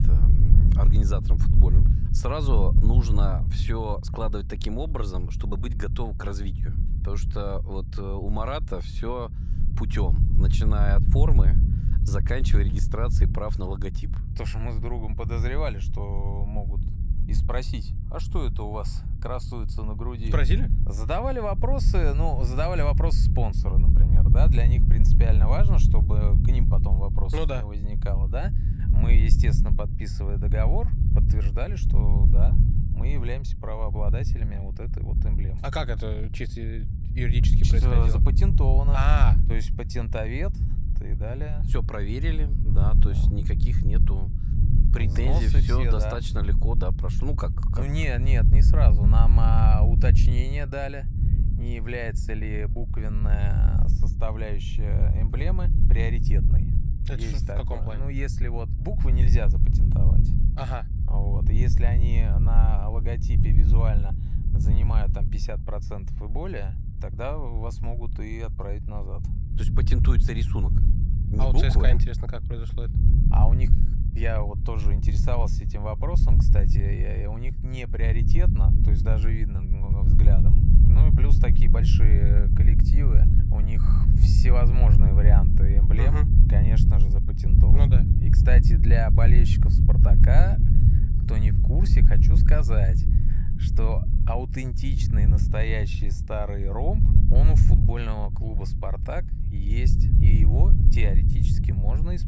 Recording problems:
high frequencies cut off; noticeable; nothing above 8 kHz
low rumble; loud; throughout; 4 dB below the speech

